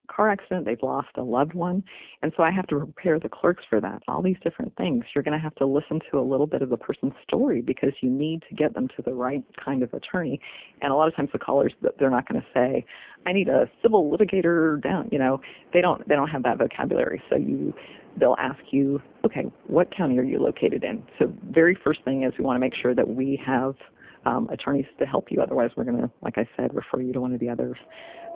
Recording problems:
phone-call audio; poor line
wind in the background; faint; from 9.5 s on; 25 dB below the speech

